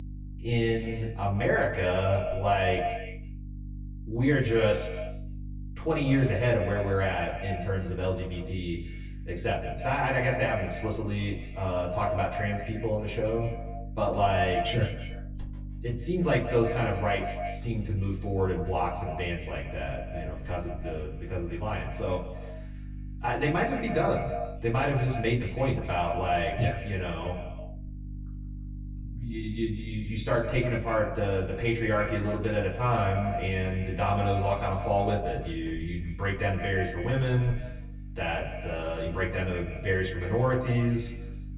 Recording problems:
echo of what is said; strong; throughout; 160 ms later, 9 dB below the speech
off-mic speech; far
high frequencies cut off; severe; nothing above 4 kHz
room echo; slight; dies away in 0.3 s
electrical hum; faint; throughout; 50 Hz, 25 dB below the speech

